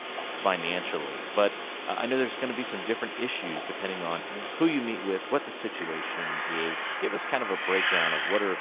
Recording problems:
phone-call audio; nothing above 3.5 kHz
wind in the background; loud; throughout; 1 dB below the speech

